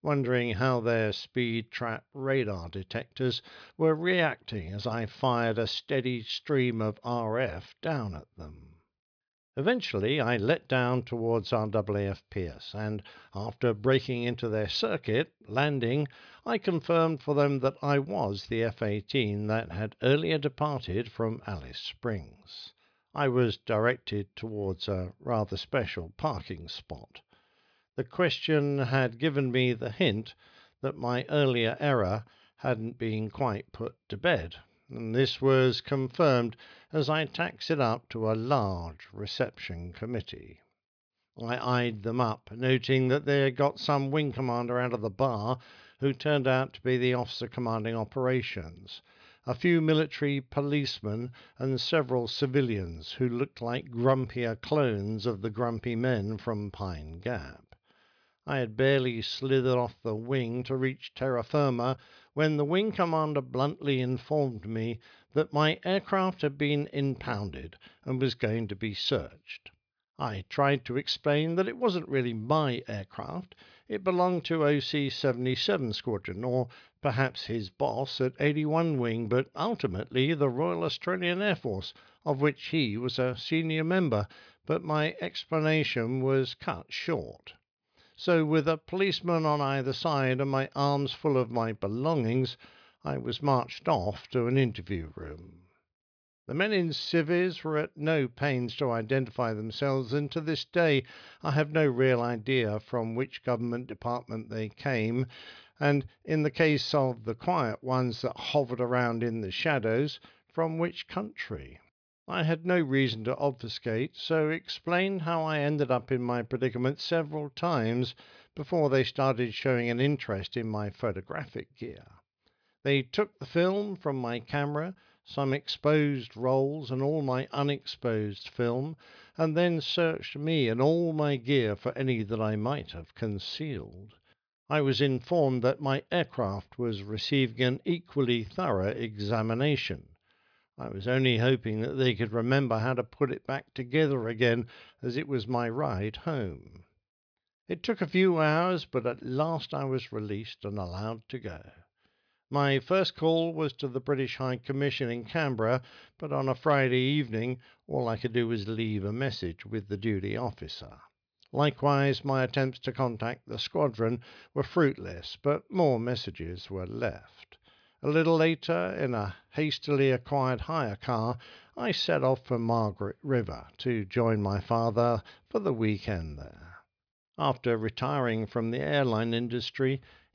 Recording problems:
high frequencies cut off; noticeable; nothing above 5.5 kHz

